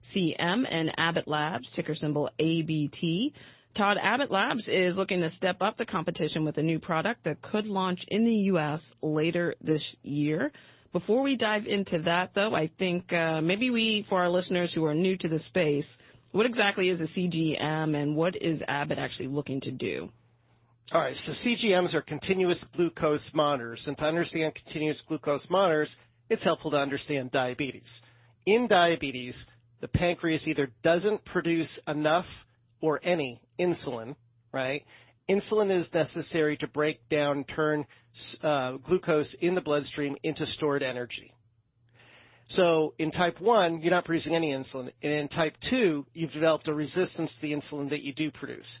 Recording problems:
high frequencies cut off; severe; nothing above 4 kHz
garbled, watery; slightly

